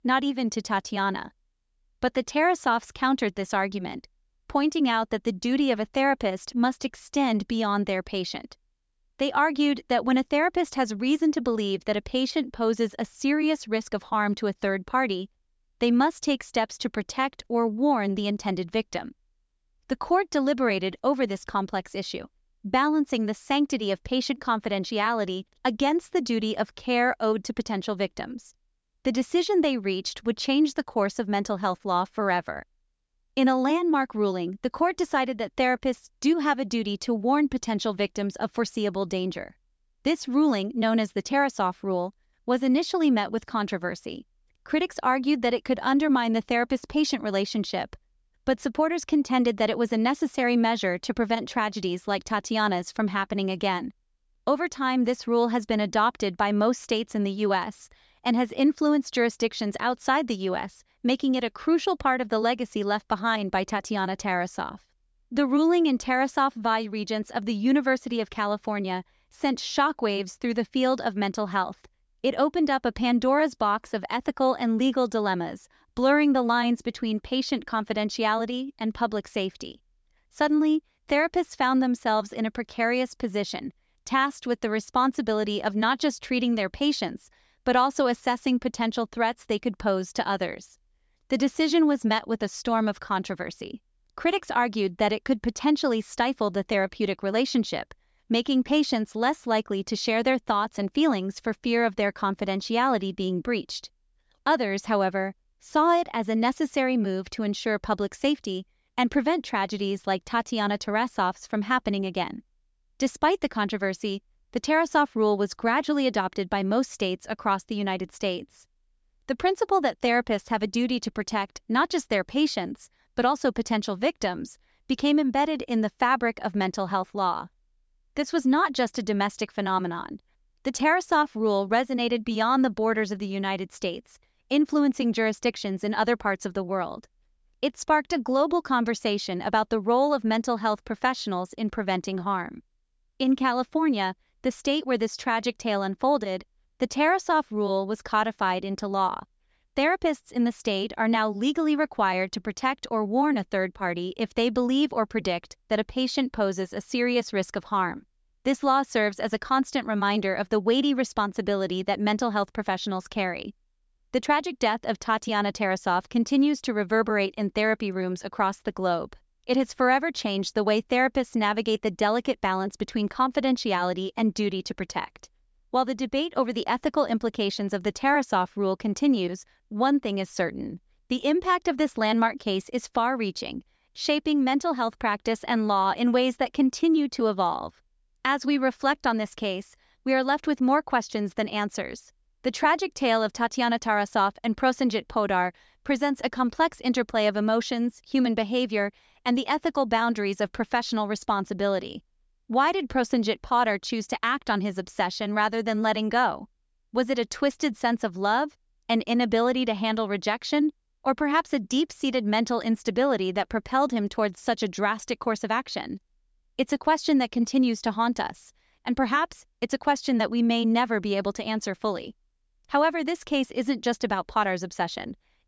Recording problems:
high frequencies cut off; noticeable; nothing above 8 kHz

